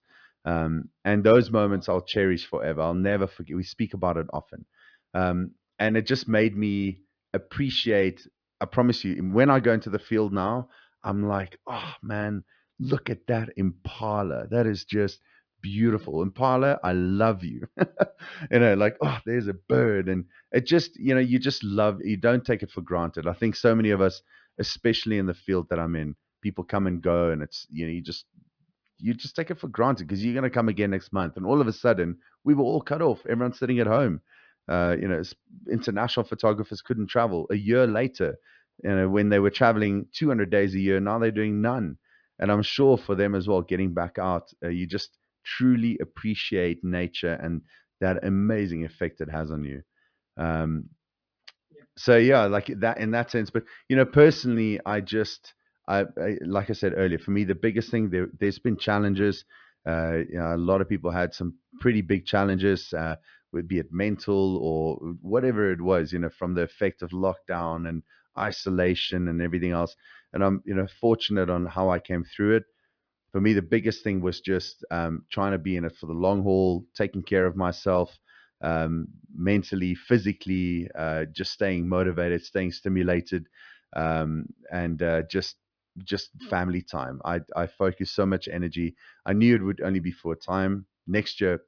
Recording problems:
high frequencies cut off; noticeable; nothing above 5.5 kHz

